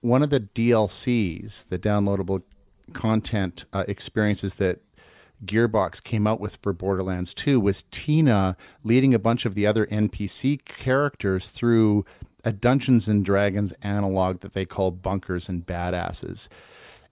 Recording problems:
high frequencies cut off; severe; nothing above 4 kHz

